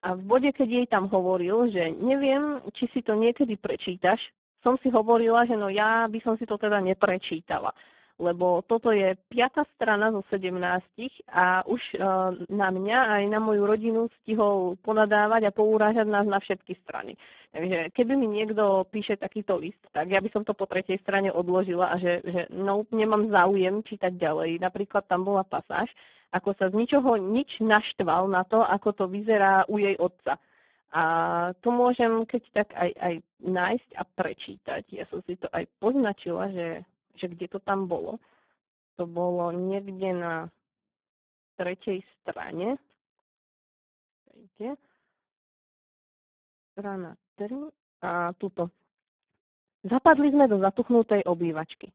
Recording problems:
phone-call audio; poor line

